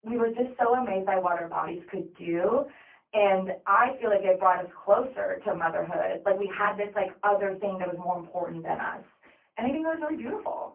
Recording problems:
phone-call audio; poor line
off-mic speech; far
room echo; very slight; dies away in 0.2 s

